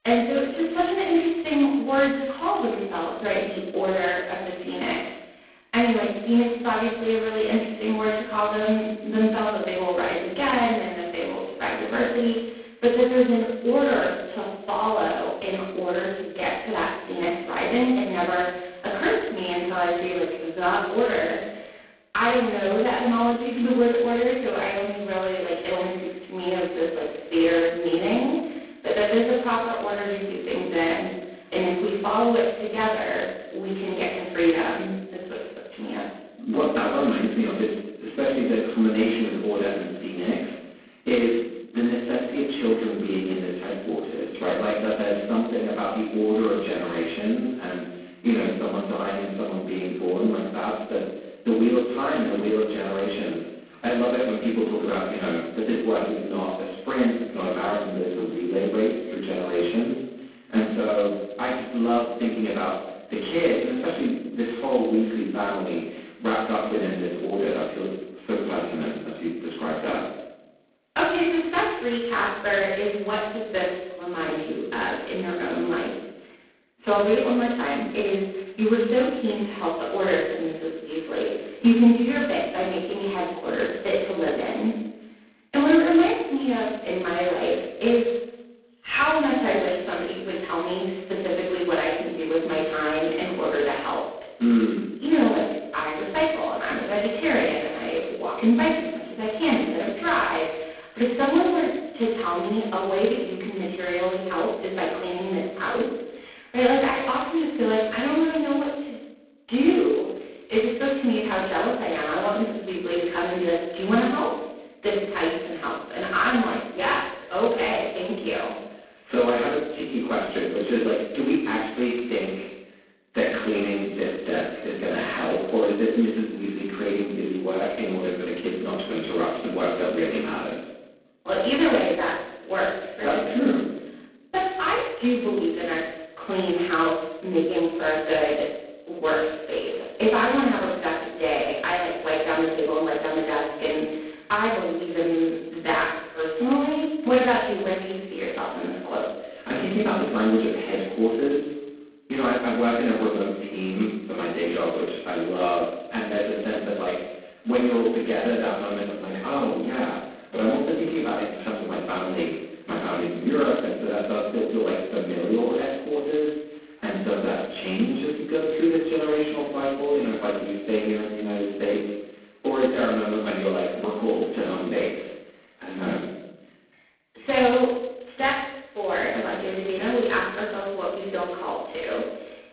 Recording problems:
phone-call audio; poor line; nothing above 4 kHz
off-mic speech; far
room echo; noticeable; dies away in 0.8 s

